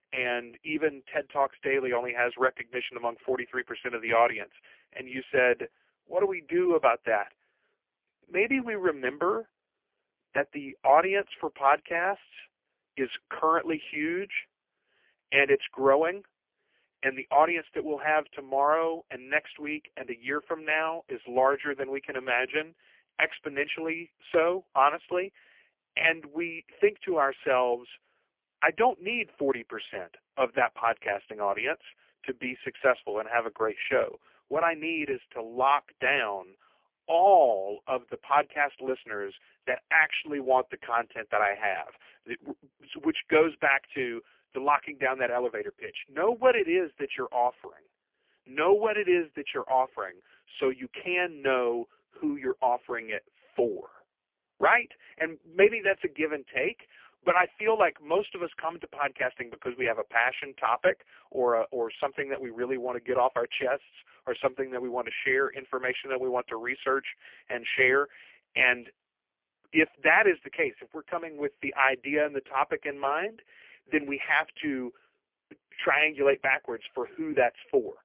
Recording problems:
phone-call audio; poor line; nothing above 3 kHz

